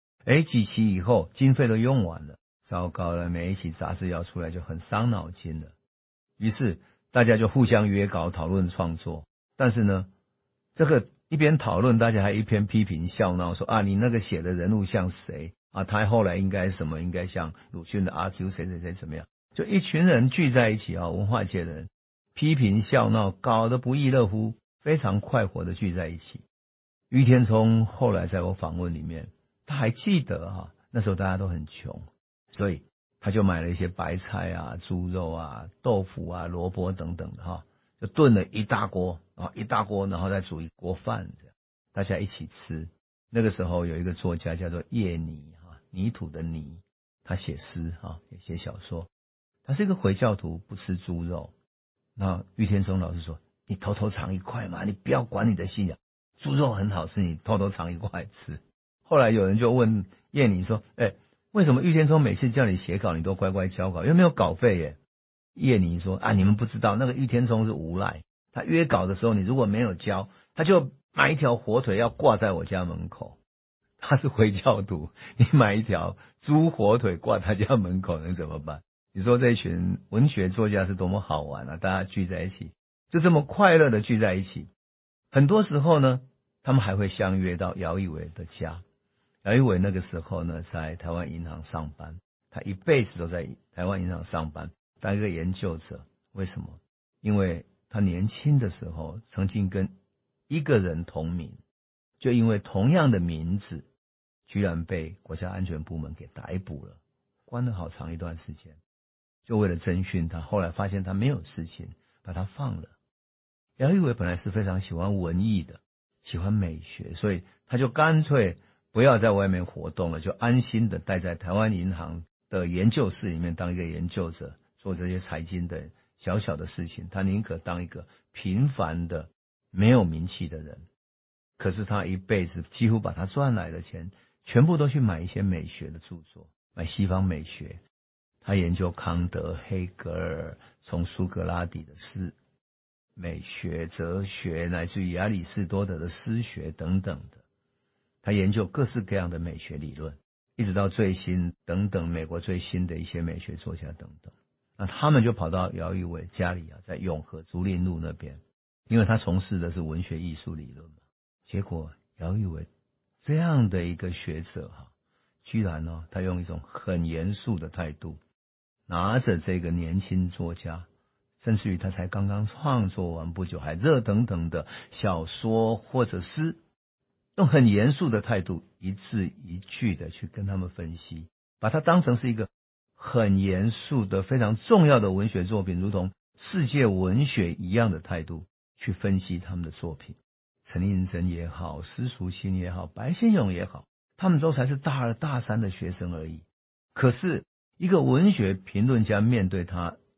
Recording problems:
high frequencies cut off; severe; nothing above 4 kHz
garbled, watery; slightly

